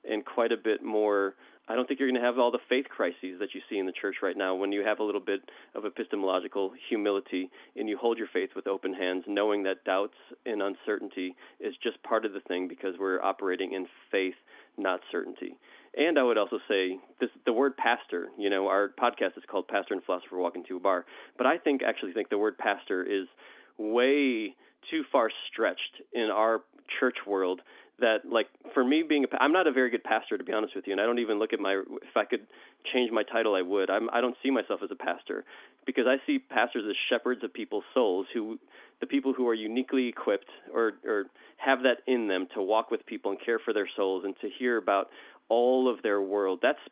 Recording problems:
phone-call audio; nothing above 3.5 kHz

